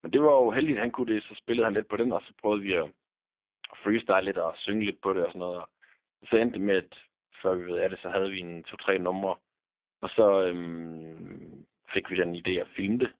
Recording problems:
phone-call audio; poor line; nothing above 3.5 kHz

